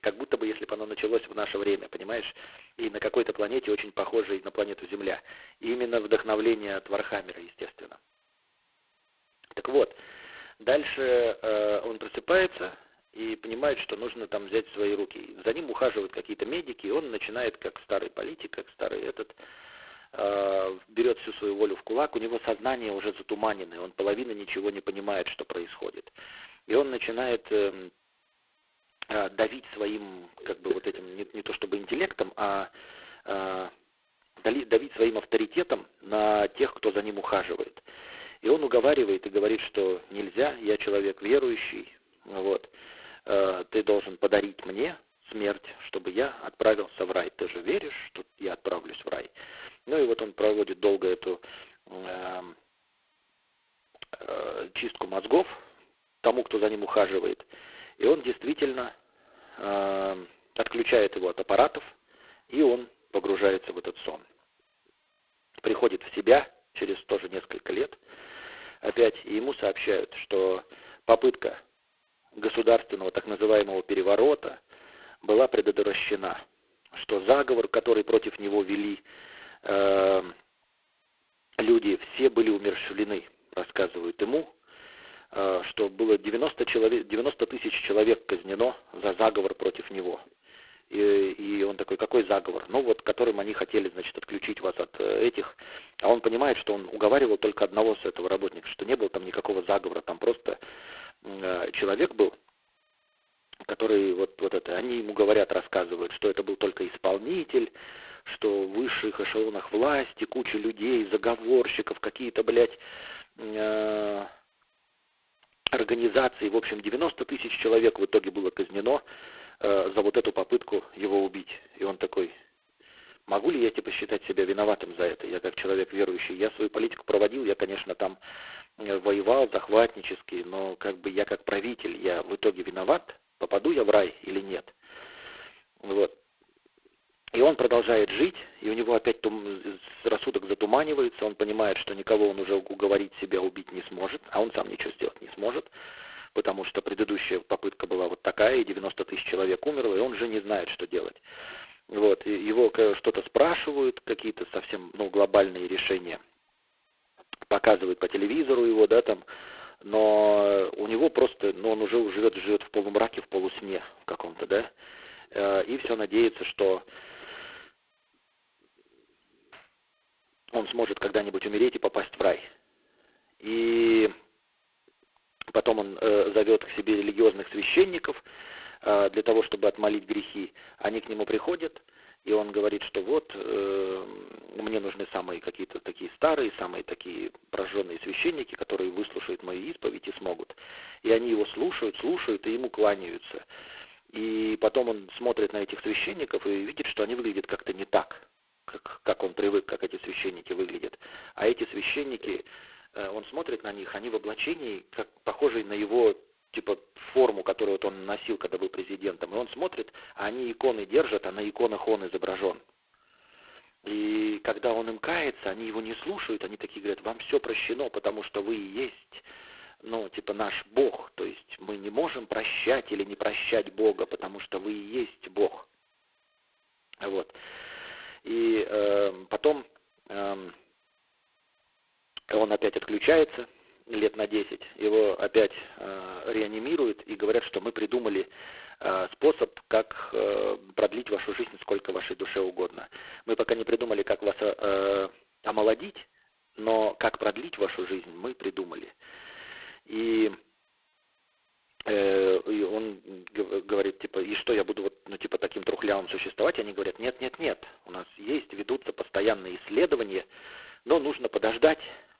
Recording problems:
phone-call audio; poor line; nothing above 4 kHz

